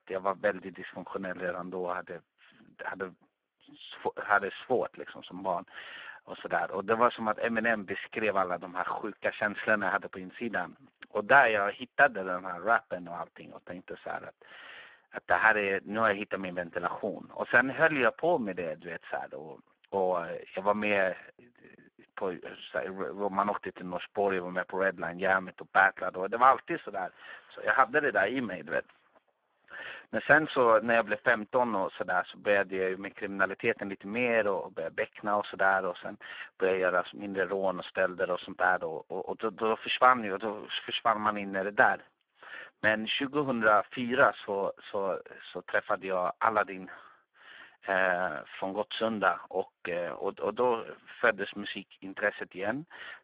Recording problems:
phone-call audio; poor line

